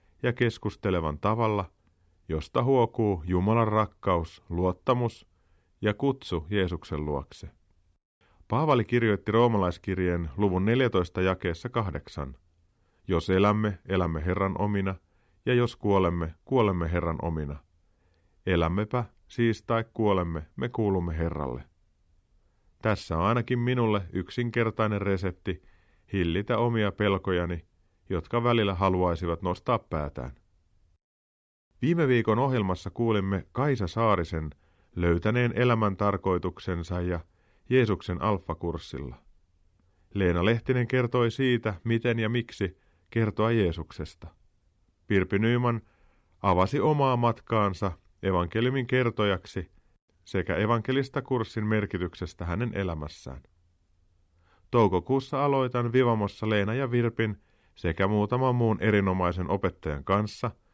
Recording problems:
high frequencies cut off; noticeable; nothing above 8 kHz

